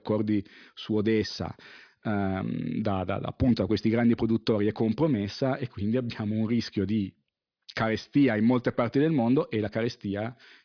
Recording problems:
high frequencies cut off; noticeable; nothing above 5.5 kHz

